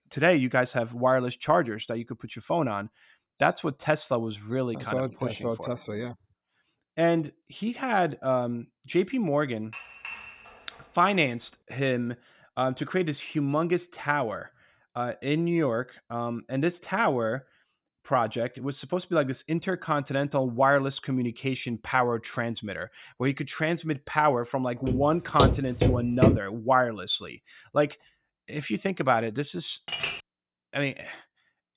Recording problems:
high frequencies cut off; severe; nothing above 4 kHz
clattering dishes; faint; from 9.5 to 11 s; peak 10 dB below the speech
footsteps; loud; from 25 to 26 s; peak 5 dB above the speech
clattering dishes; noticeable; at 30 s; peak 3 dB below the speech

